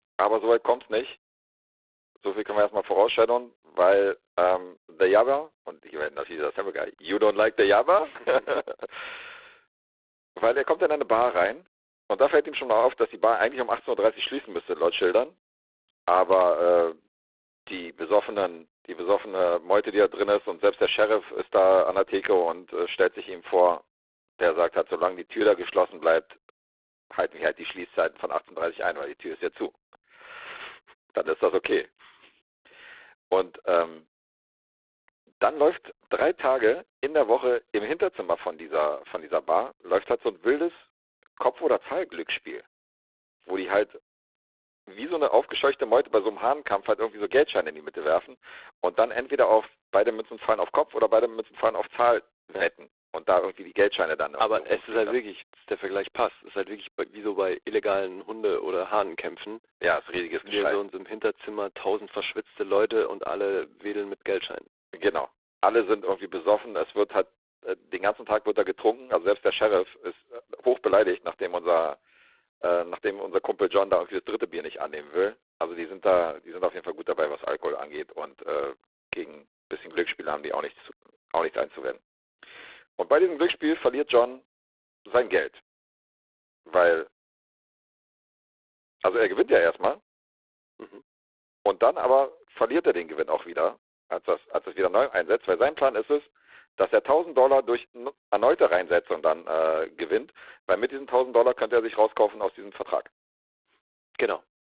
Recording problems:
phone-call audio; poor line; nothing above 3.5 kHz

